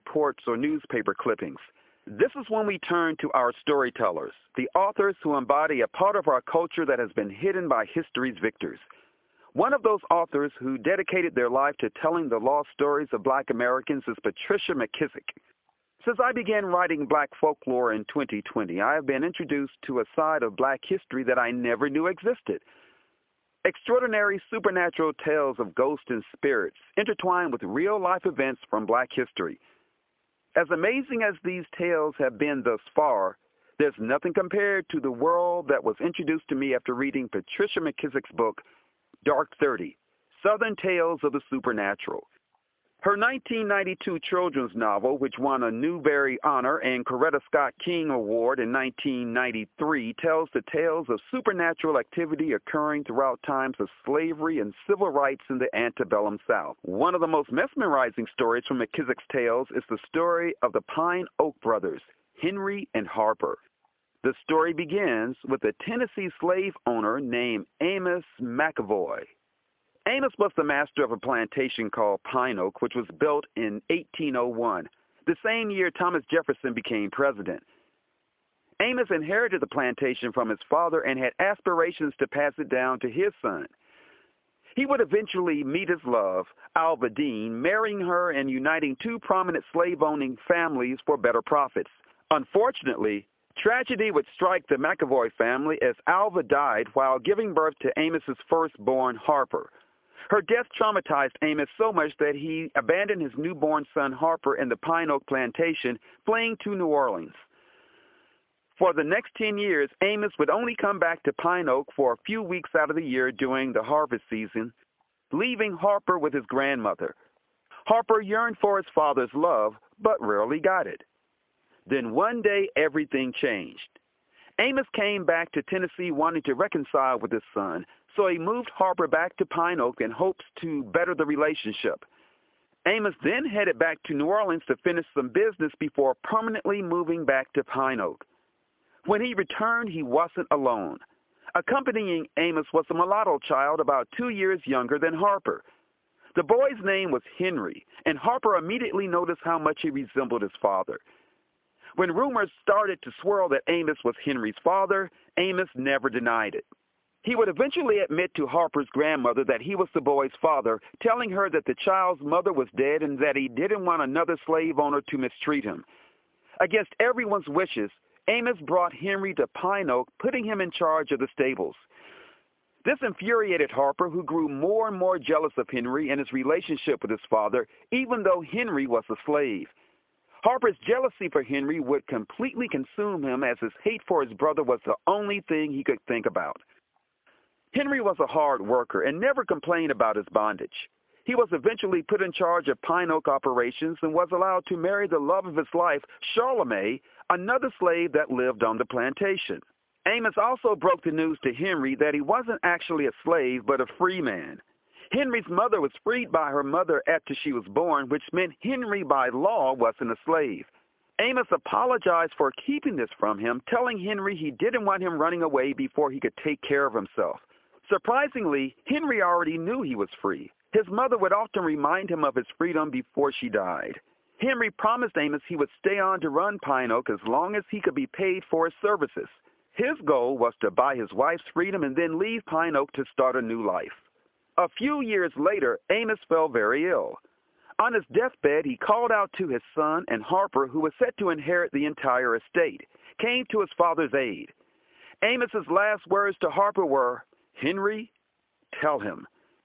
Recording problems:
phone-call audio; poor line; nothing above 3.5 kHz
squashed, flat; somewhat

